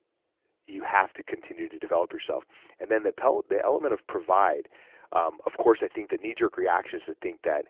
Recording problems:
phone-call audio; nothing above 3 kHz

